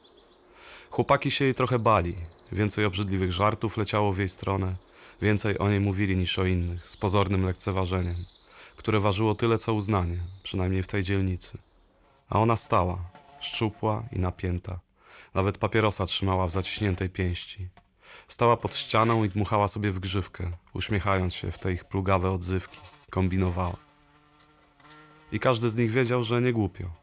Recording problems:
high frequencies cut off; severe; nothing above 4 kHz
animal sounds; faint; throughout; 25 dB below the speech

